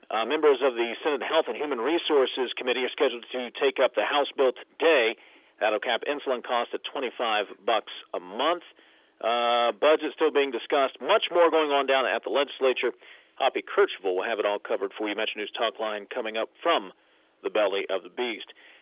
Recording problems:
distortion; heavy; 9% of the sound clipped
phone-call audio; nothing above 3.5 kHz

